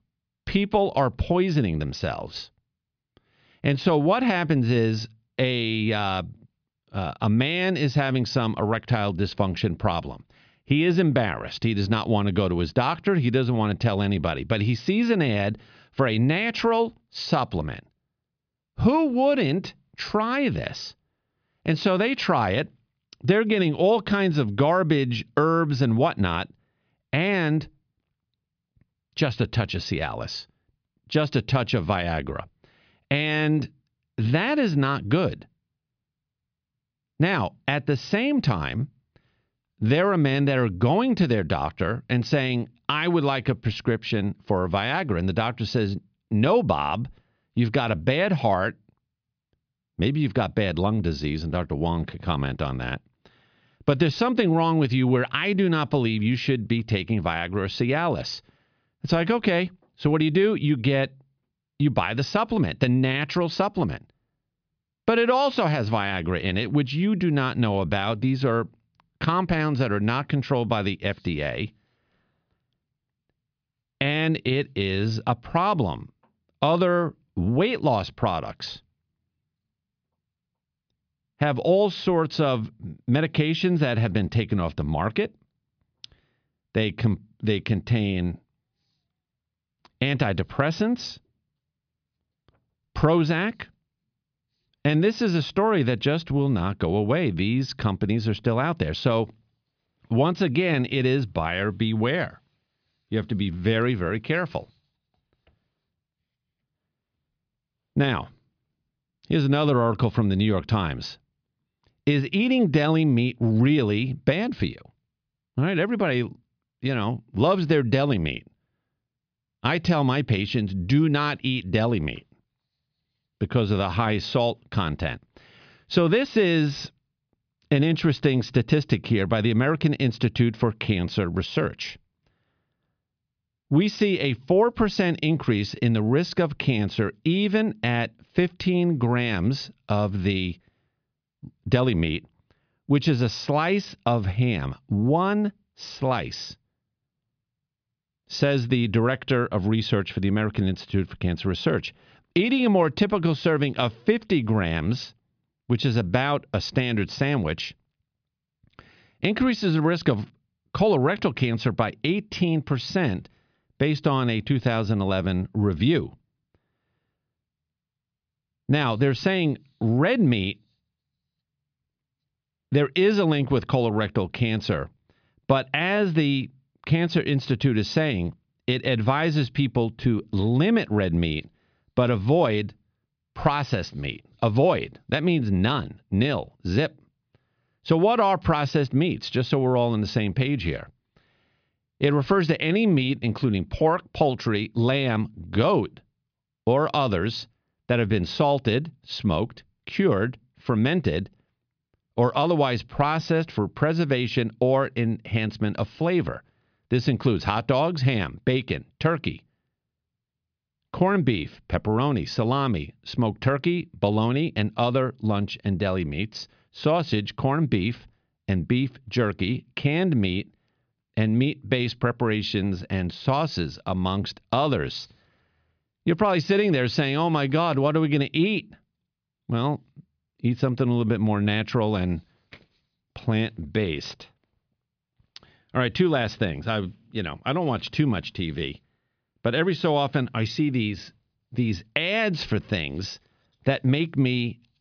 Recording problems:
high frequencies cut off; noticeable; nothing above 5.5 kHz

